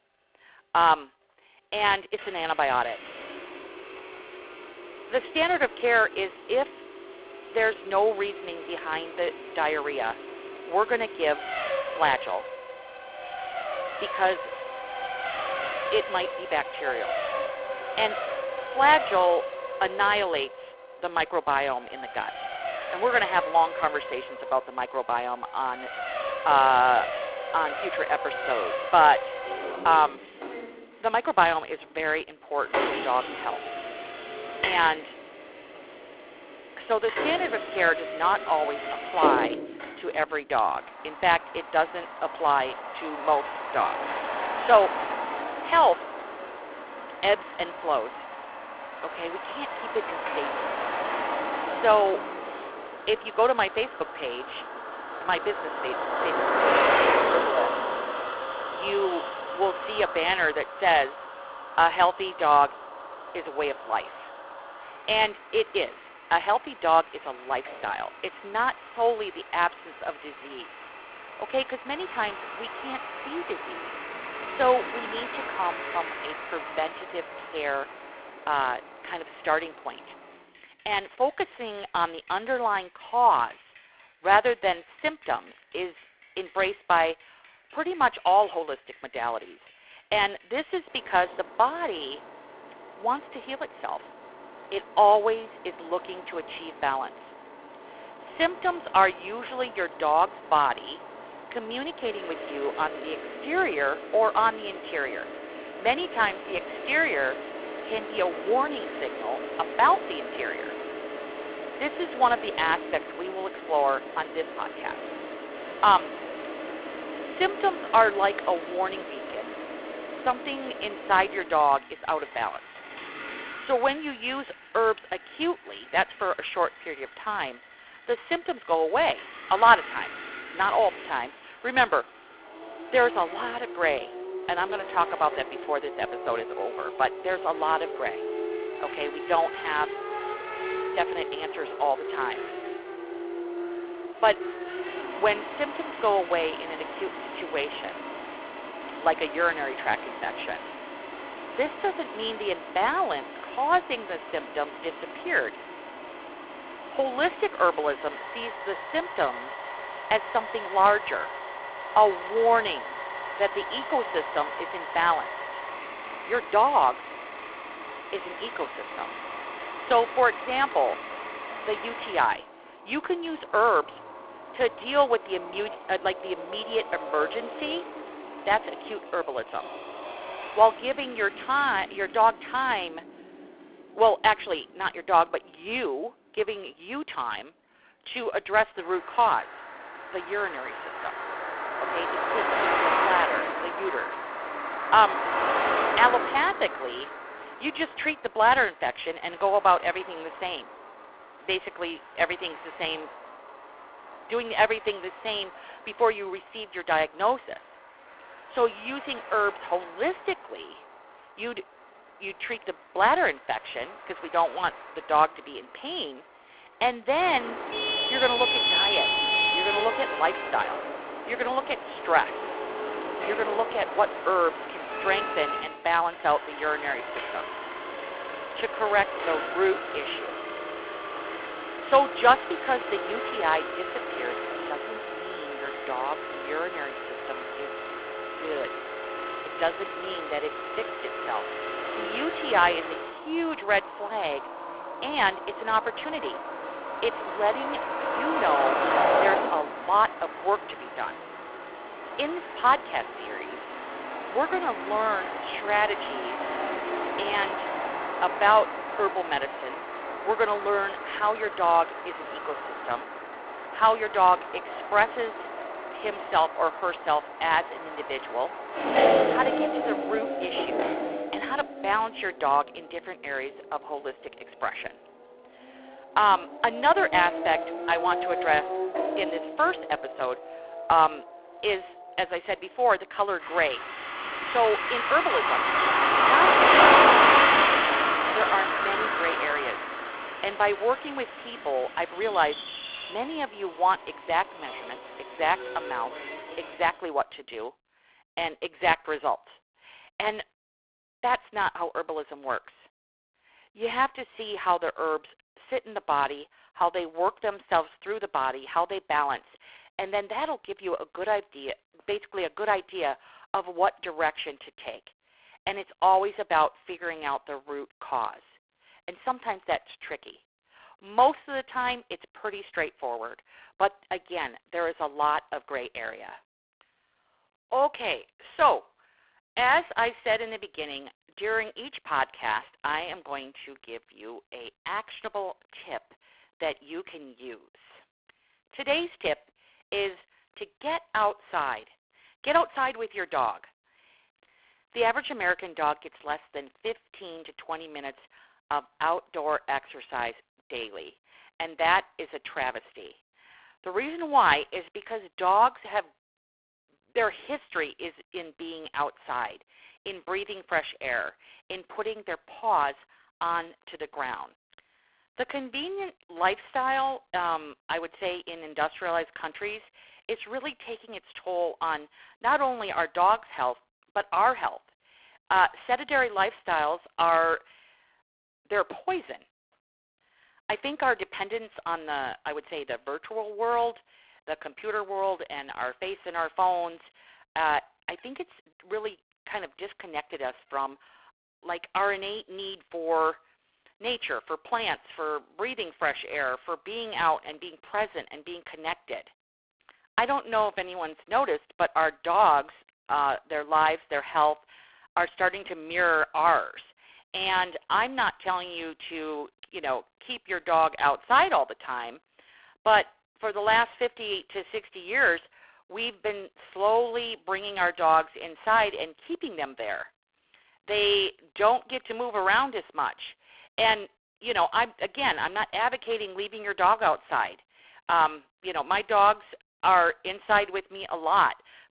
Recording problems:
phone-call audio; poor line
traffic noise; loud; until 4:57; 4 dB below the speech

